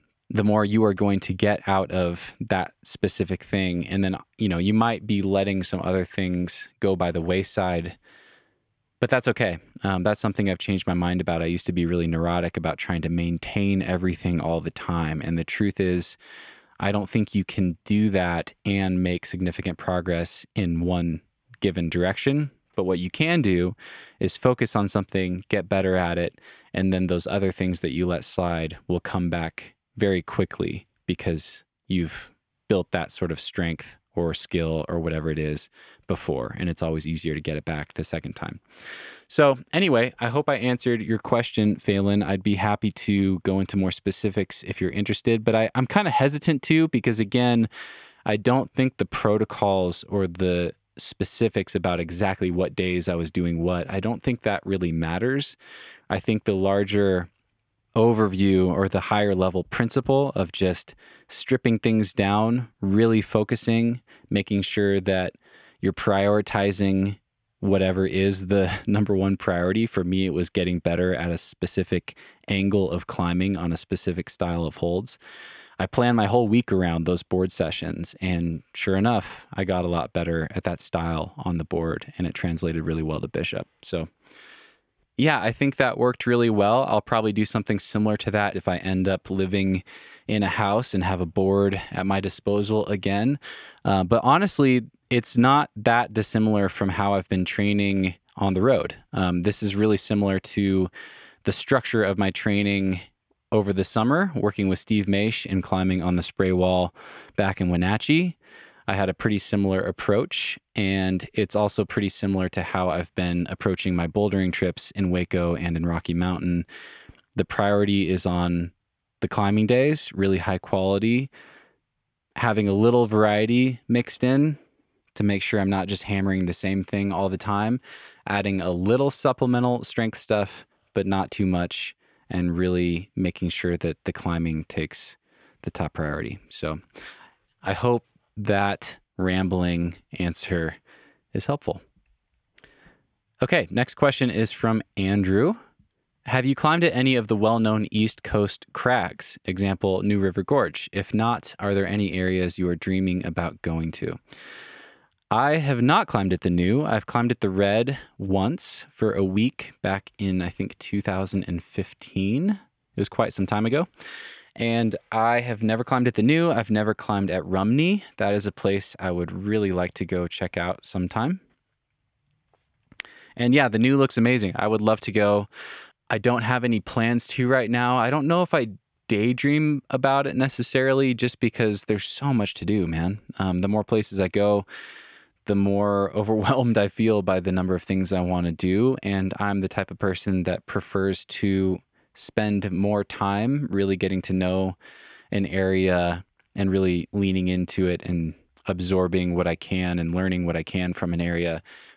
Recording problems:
high frequencies cut off; severe; nothing above 4 kHz

